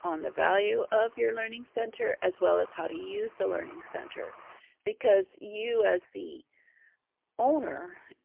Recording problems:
phone-call audio; poor line; nothing above 3 kHz
traffic noise; faint; throughout; 25 dB below the speech

